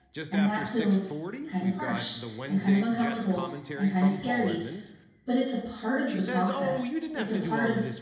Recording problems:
off-mic speech; far
high frequencies cut off; severe; nothing above 4 kHz
room echo; noticeable; dies away in 0.6 s
voice in the background; loud; throughout; 7 dB below the speech

